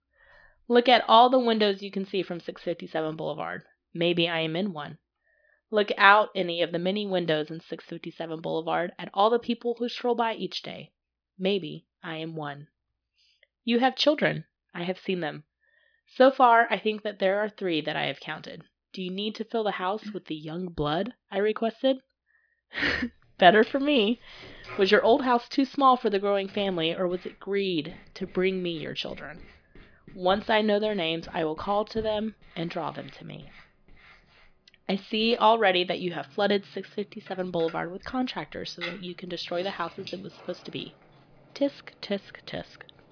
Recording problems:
high frequencies cut off; noticeable; nothing above 5.5 kHz
household noises; faint; from 23 s on; 20 dB below the speech

